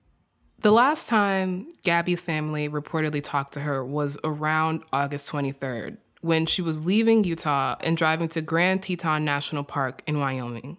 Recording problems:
high frequencies cut off; severe; nothing above 4 kHz

